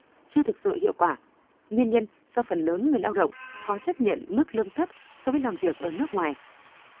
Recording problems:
phone-call audio; poor line
traffic noise; faint; throughout; 20 dB below the speech

